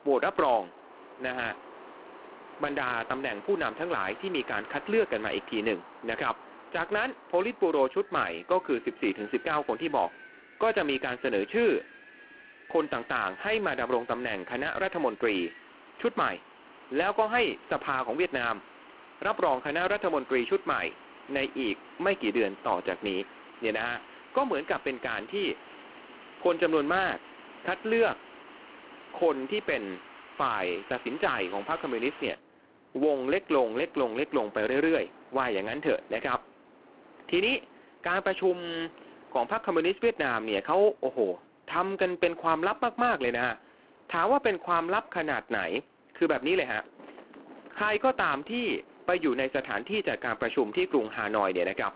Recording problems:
phone-call audio; poor line
wind in the background; faint; throughout; 20 dB below the speech

